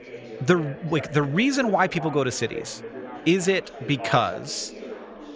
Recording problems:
high frequencies cut off; noticeable; nothing above 8 kHz
chatter from many people; noticeable; throughout; 15 dB below the speech

